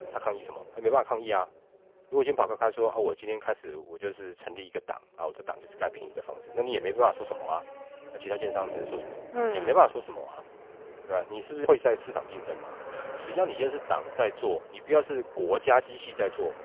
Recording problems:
phone-call audio; poor line; nothing above 3.5 kHz
traffic noise; noticeable; throughout; 15 dB below the speech

